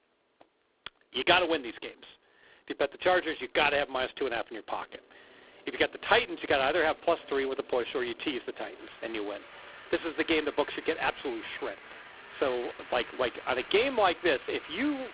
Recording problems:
phone-call audio; poor line; nothing above 4 kHz
traffic noise; noticeable; throughout; 20 dB below the speech

